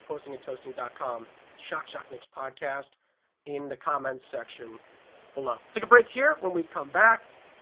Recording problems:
phone-call audio; poor line; nothing above 3.5 kHz
hiss; faint; until 2 s and from 4 s on; 30 dB below the speech

